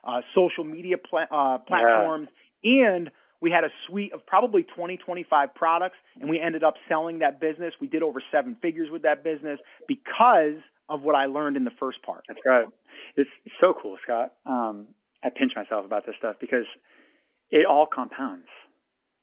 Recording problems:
phone-call audio

